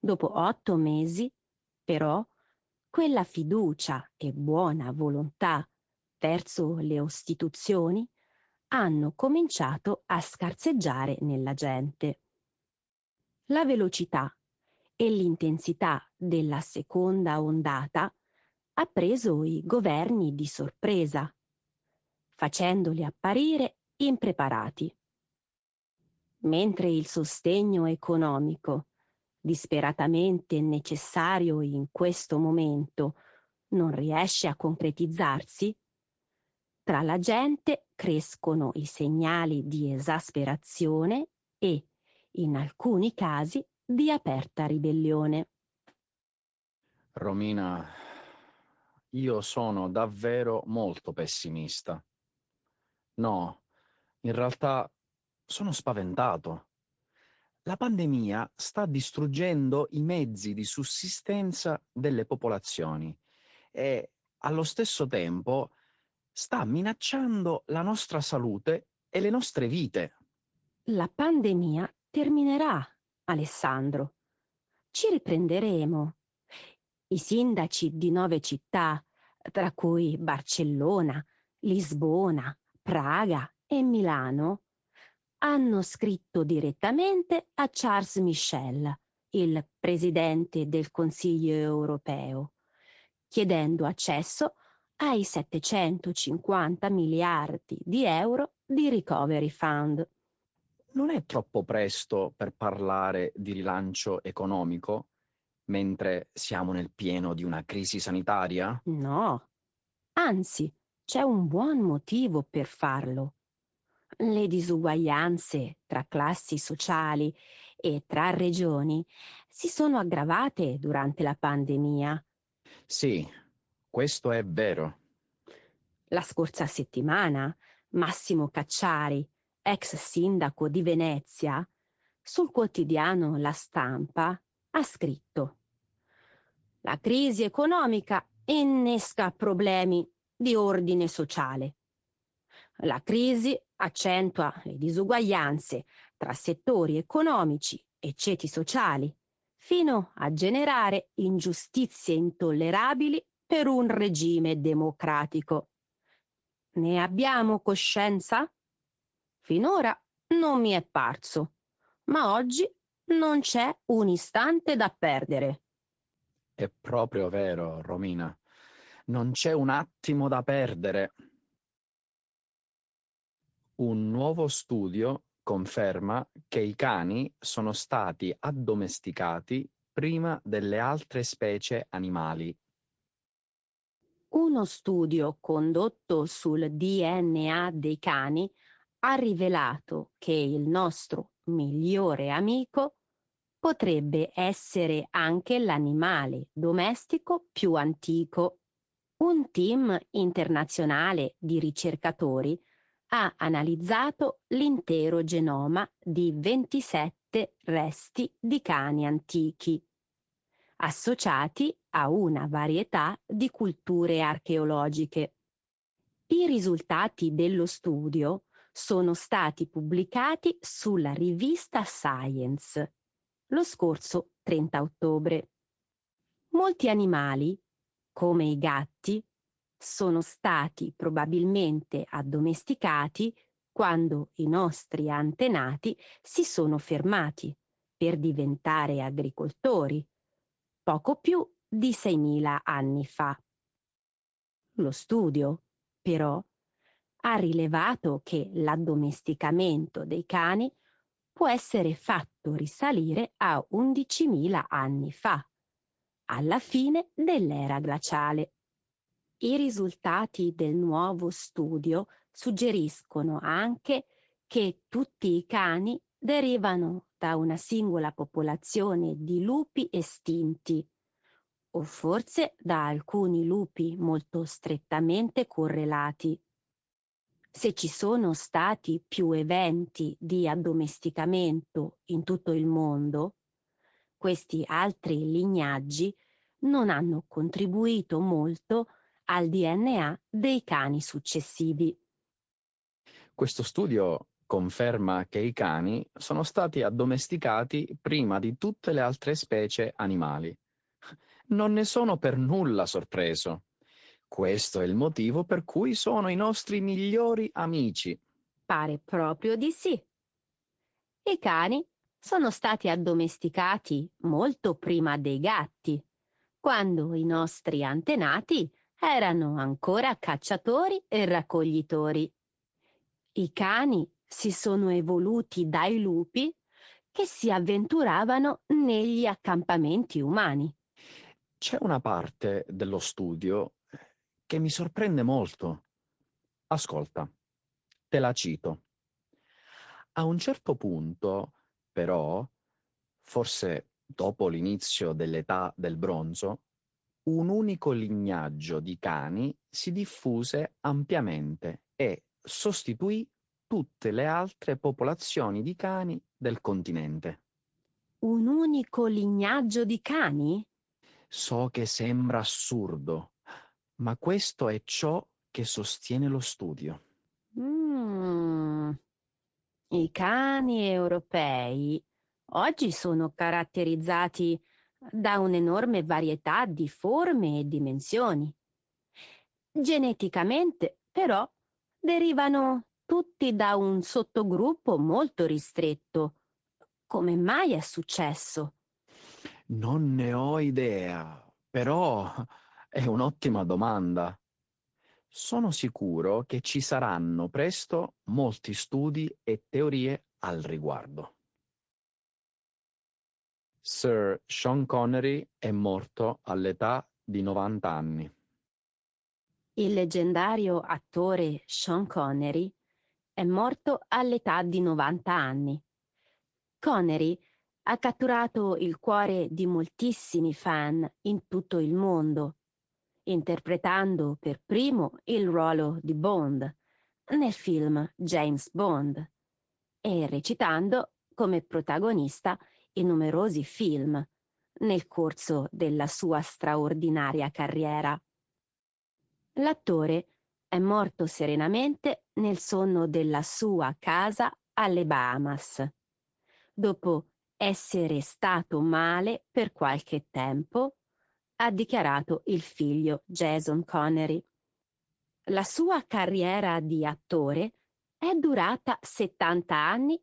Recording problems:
high frequencies cut off; noticeable; nothing above 7.5 kHz
garbled, watery; slightly

